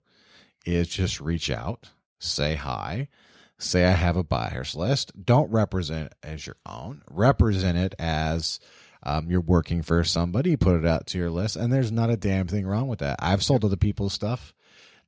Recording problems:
high frequencies cut off; noticeable; nothing above 8 kHz

